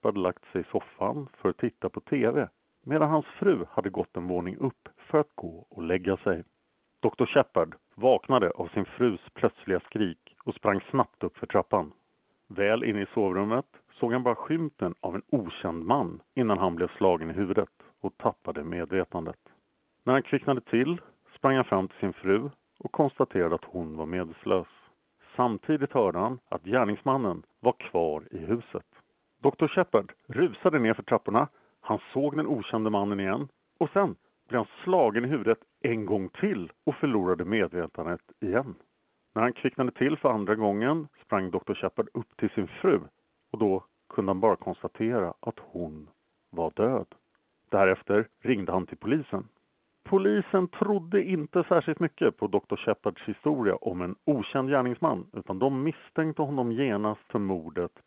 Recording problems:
phone-call audio

